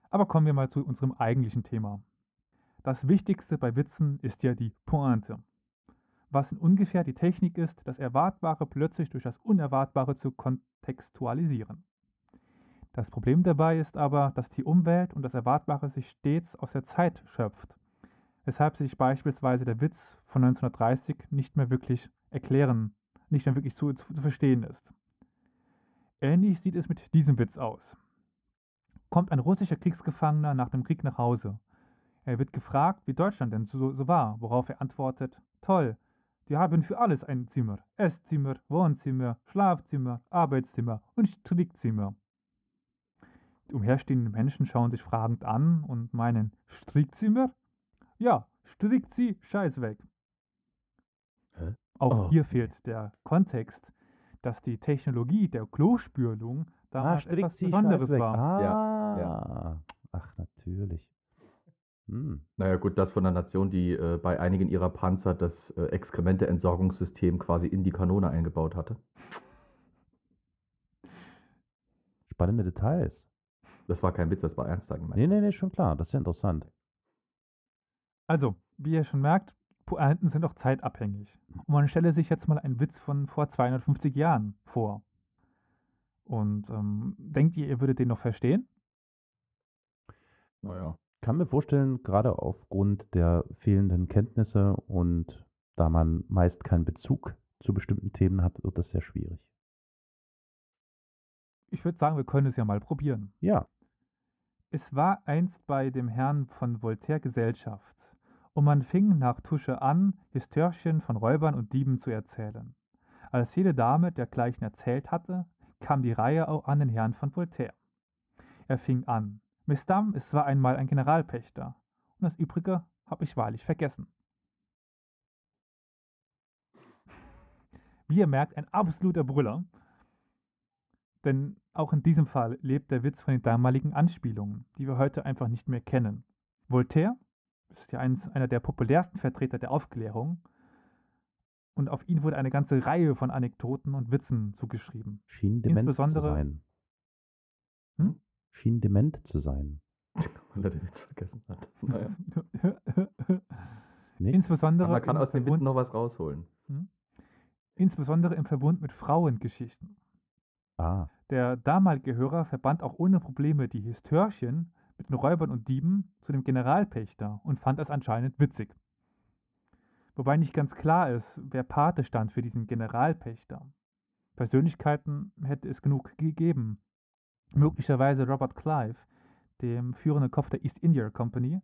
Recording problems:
muffled; very; fading above 3 kHz
high frequencies cut off; severe; nothing above 4 kHz

